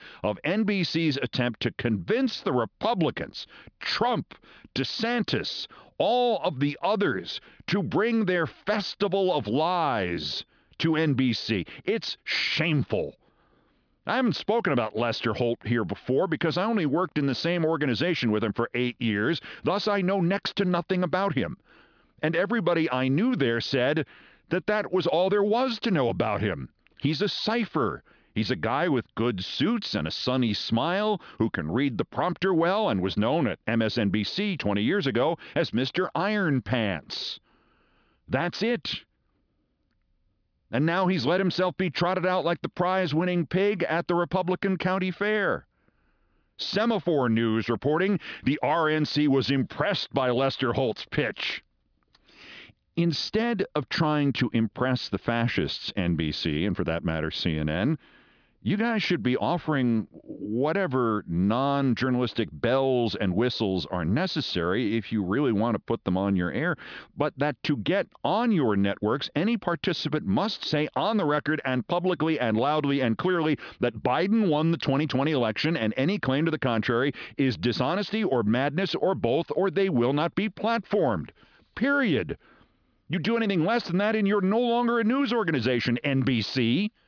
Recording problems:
high frequencies cut off; noticeable; nothing above 5.5 kHz

